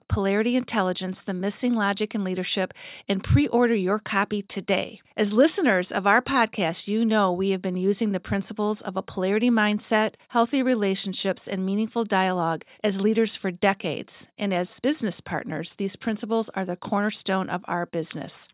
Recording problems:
high frequencies cut off; severe; nothing above 4 kHz

